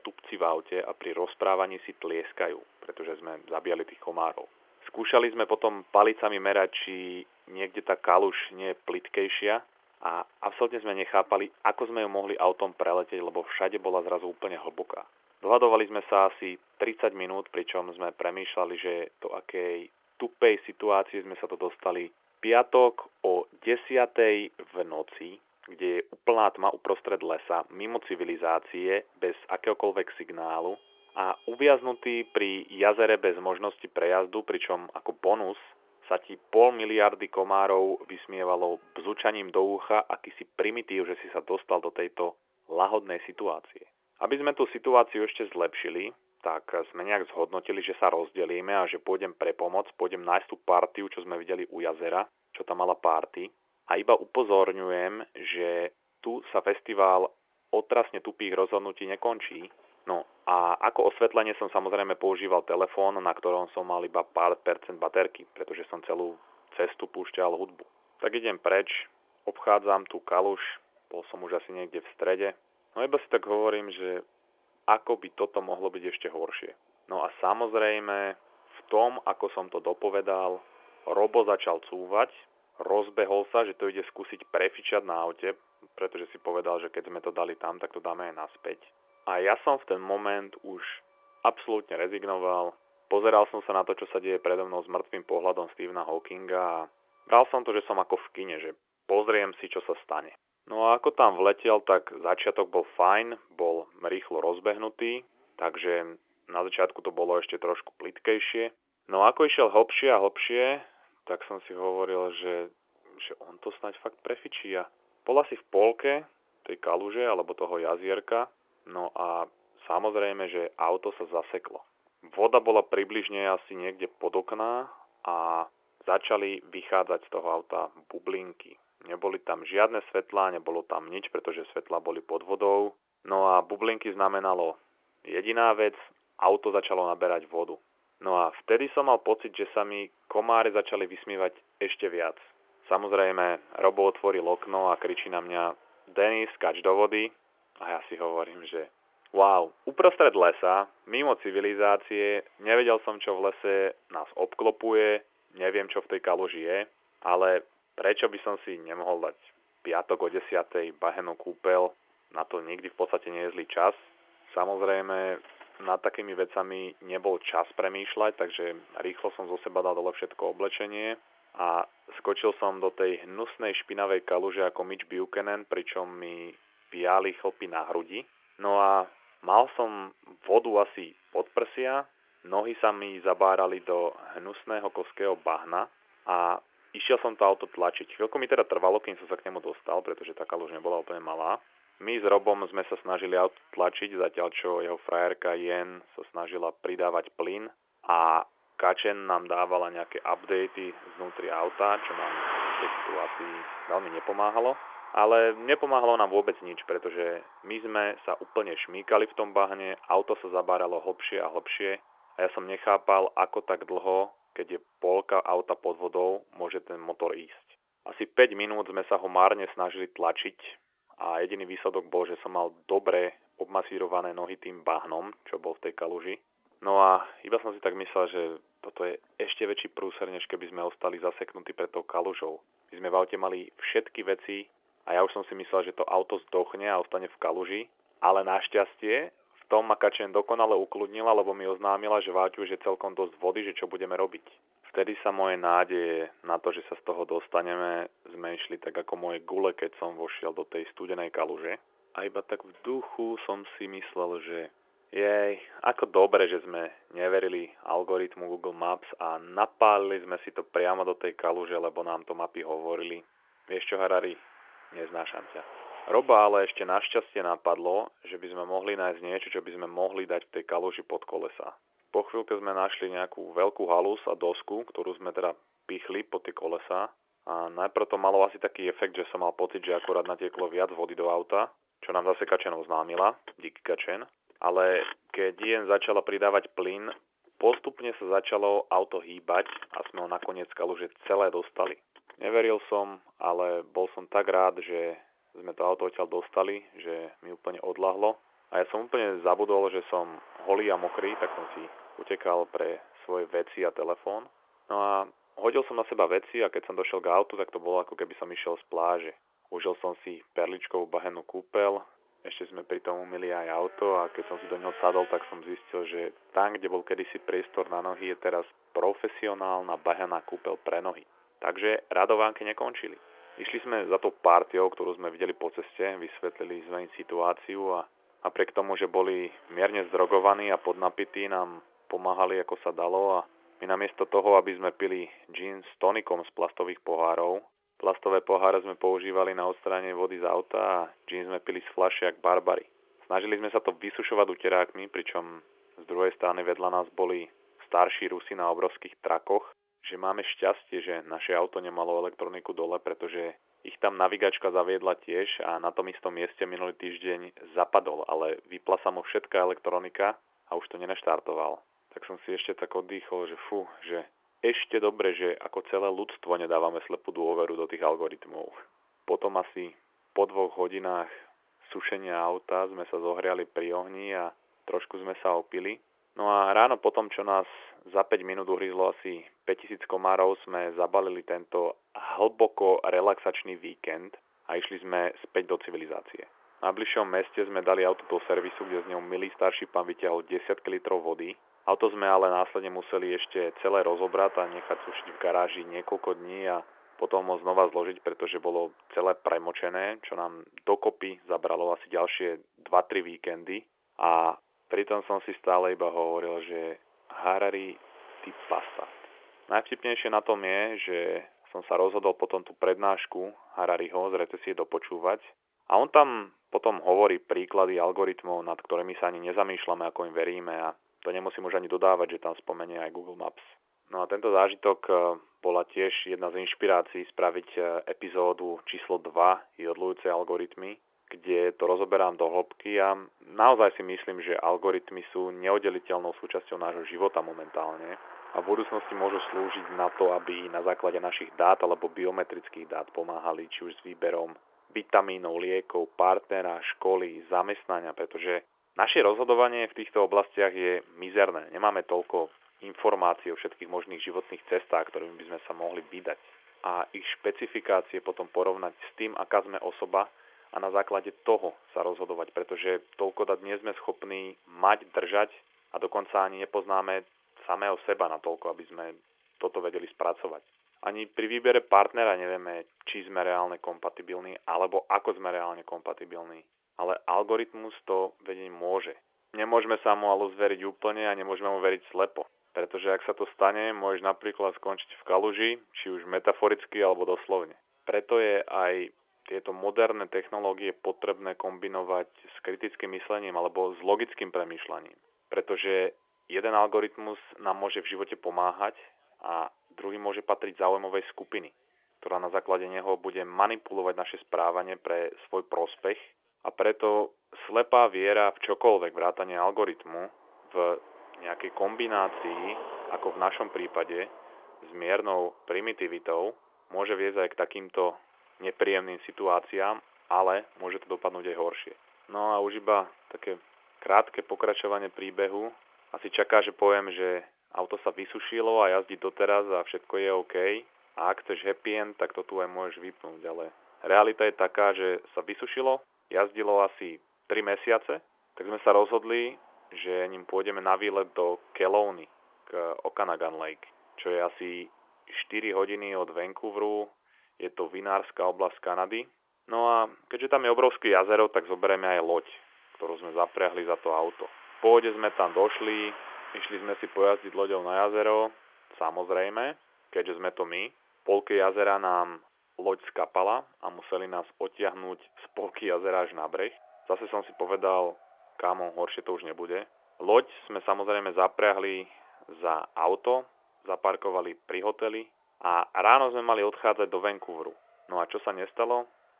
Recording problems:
phone-call audio; nothing above 3.5 kHz
traffic noise; faint; throughout; 20 dB below the speech

